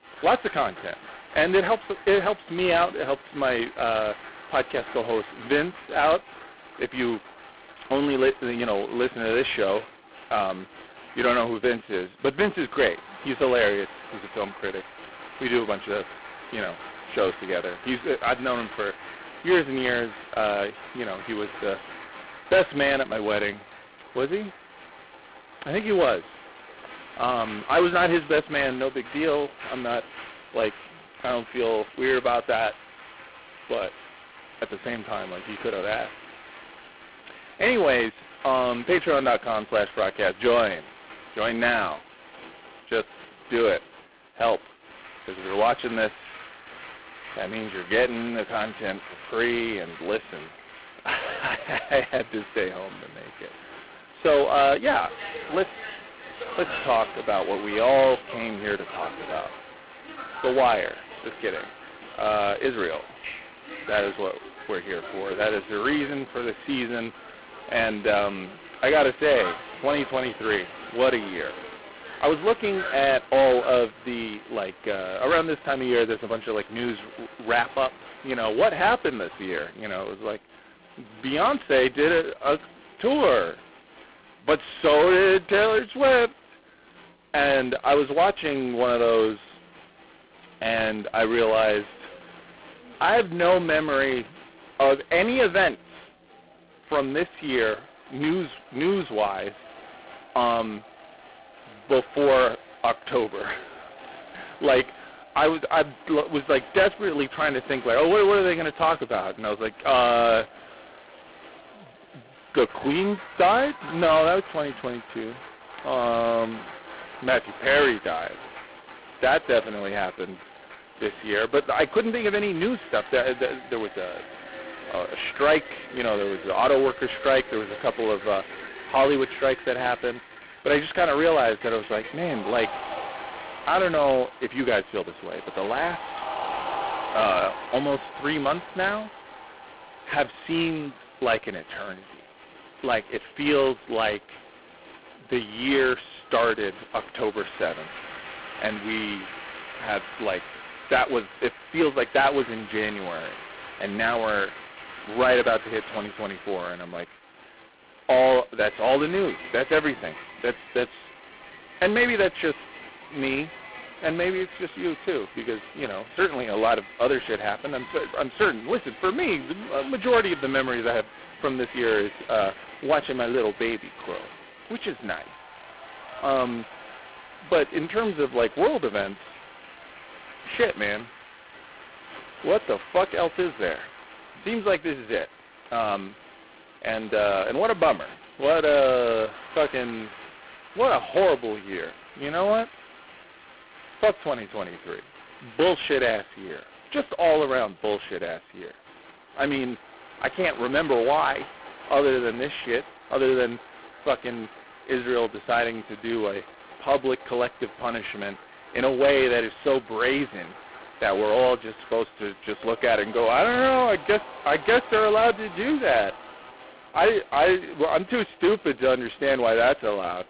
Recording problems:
phone-call audio; poor line; nothing above 4 kHz
distortion; slight; 3% of the sound clipped
crowd noise; noticeable; throughout; 15 dB below the speech

